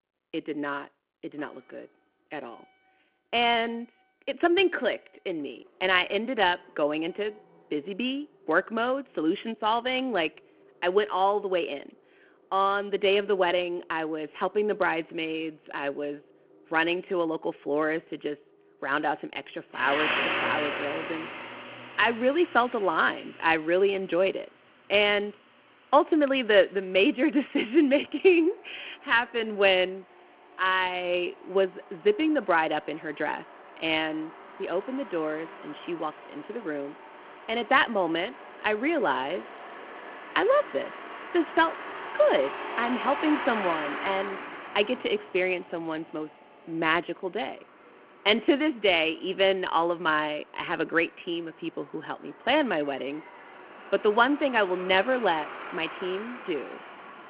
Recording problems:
phone-call audio
traffic noise; noticeable; throughout; 10 dB below the speech

